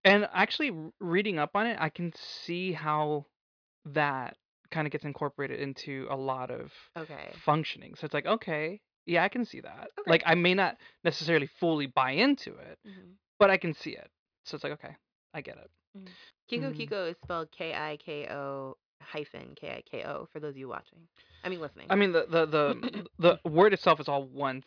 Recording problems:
high frequencies cut off; noticeable; nothing above 5.5 kHz

